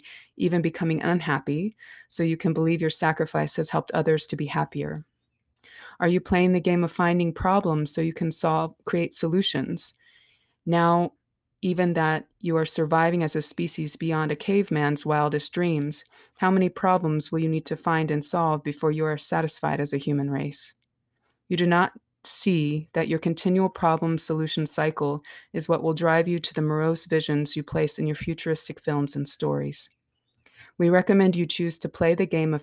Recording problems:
high frequencies cut off; severe; nothing above 4 kHz

